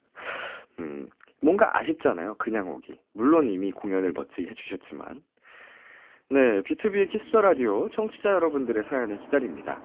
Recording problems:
phone-call audio; poor line
traffic noise; faint; from 7 s on; 20 dB below the speech

